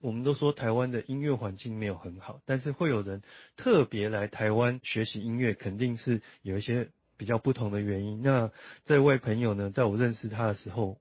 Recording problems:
high frequencies cut off; severe; nothing above 4 kHz
garbled, watery; slightly

